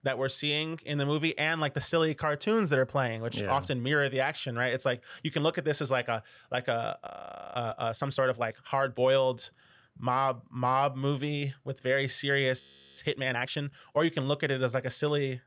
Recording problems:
high frequencies cut off; severe; nothing above 4 kHz
audio freezing; at 7 s and at 13 s

